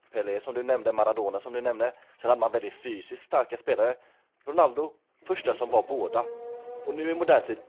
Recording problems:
phone-call audio
traffic noise; noticeable; throughout; 15 dB below the speech

